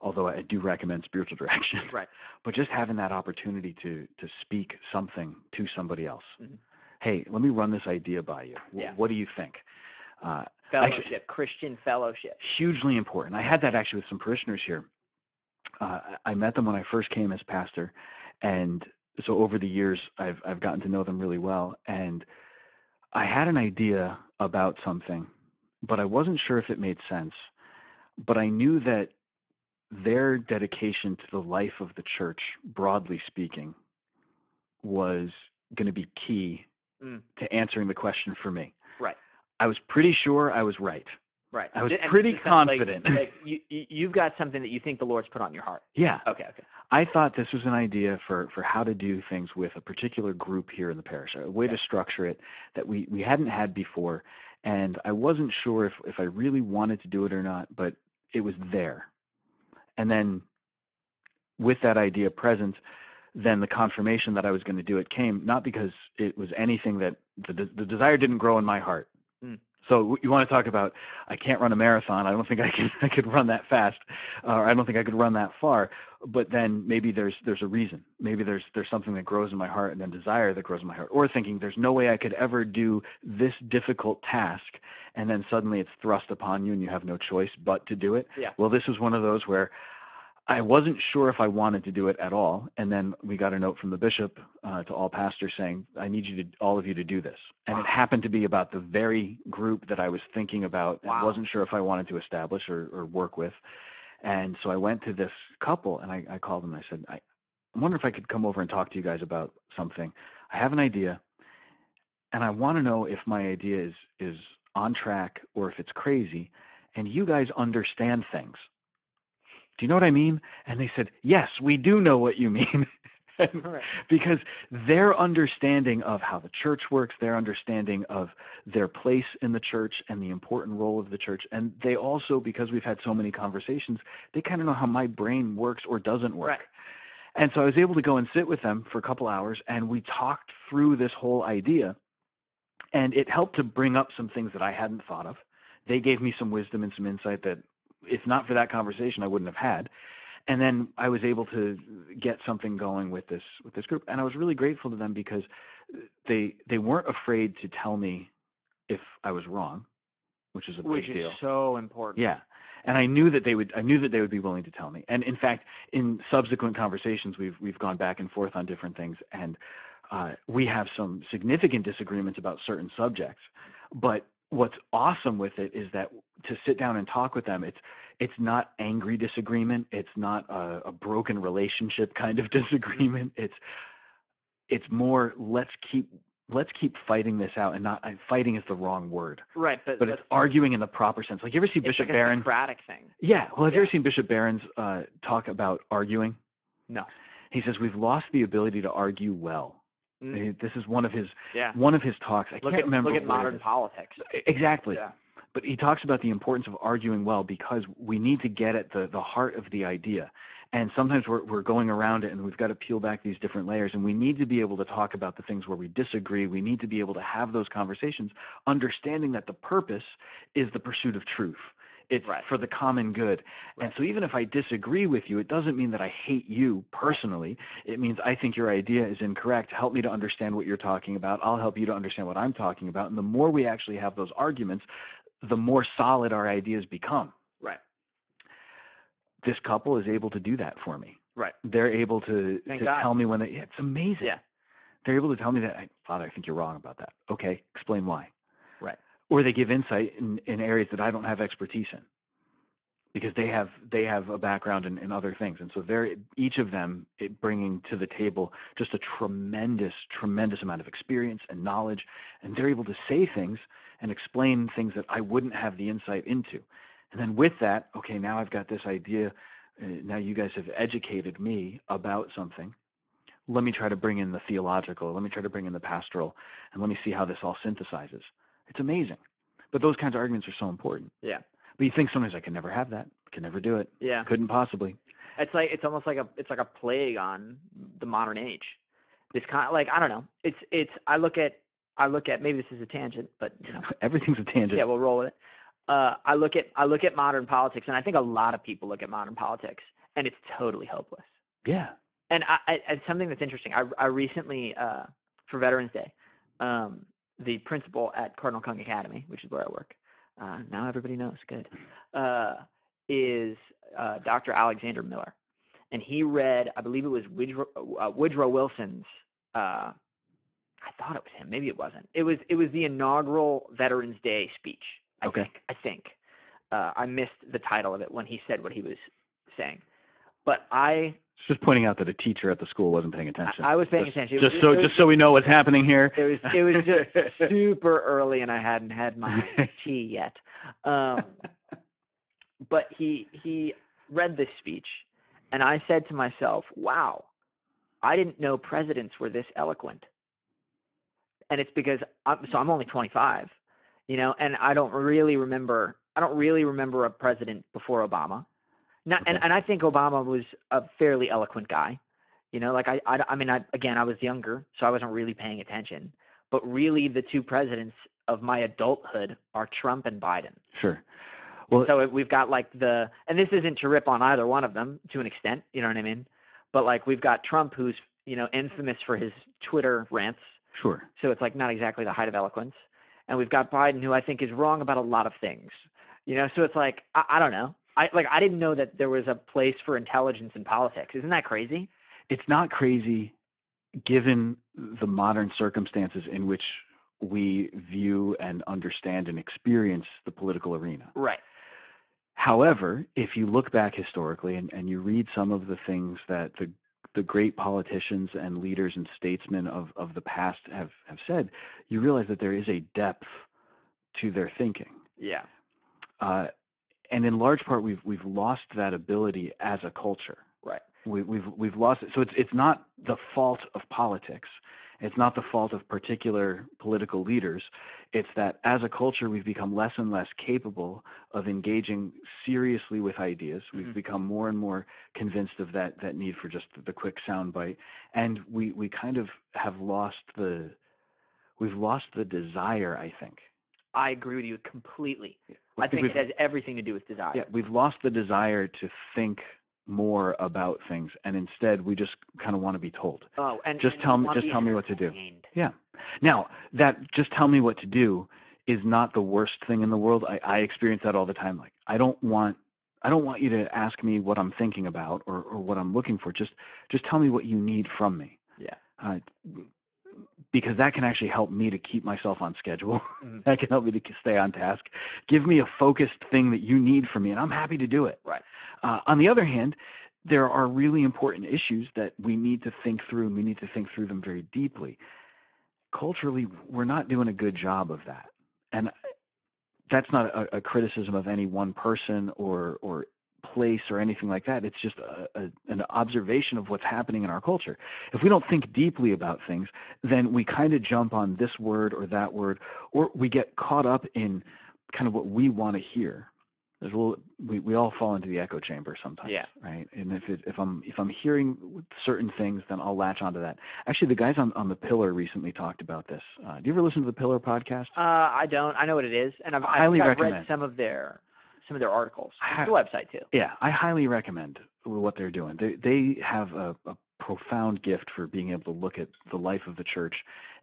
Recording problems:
phone-call audio

